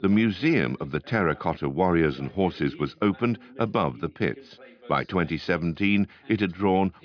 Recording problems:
high frequencies cut off; noticeable; nothing above 5.5 kHz
voice in the background; faint; throughout; 25 dB below the speech

